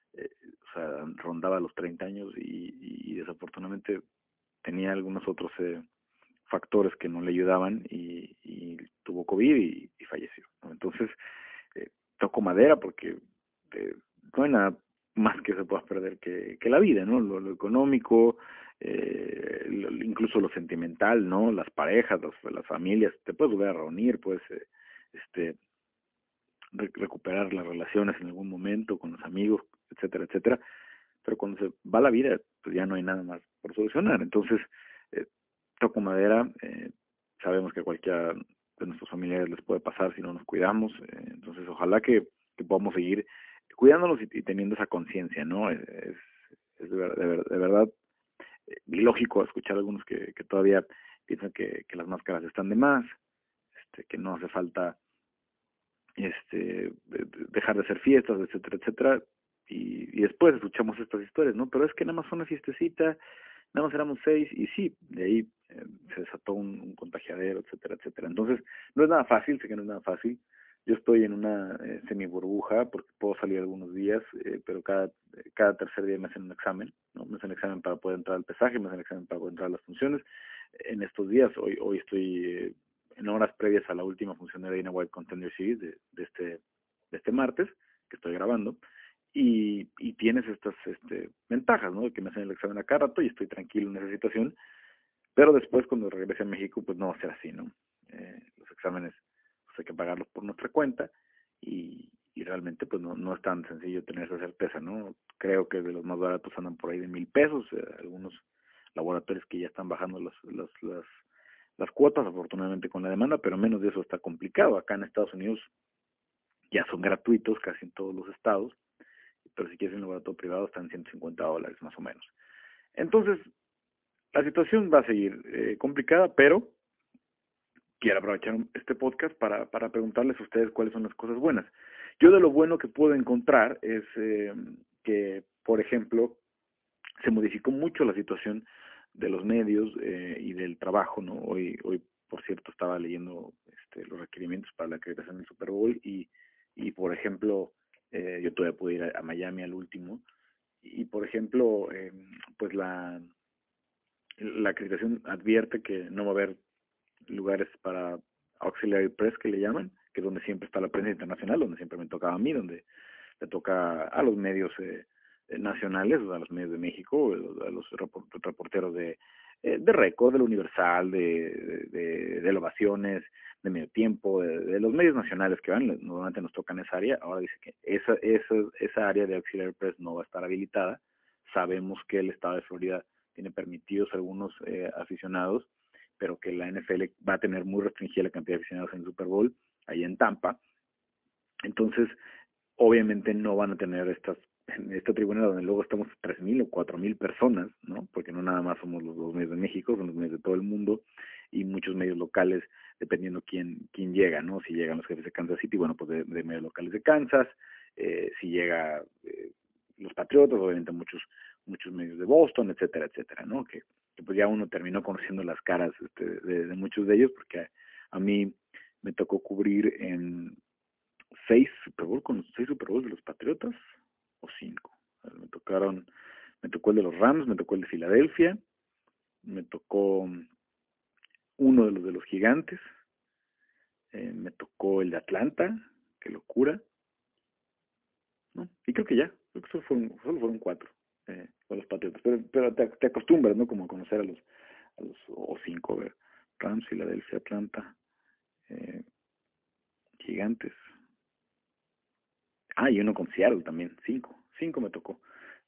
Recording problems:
phone-call audio; poor line

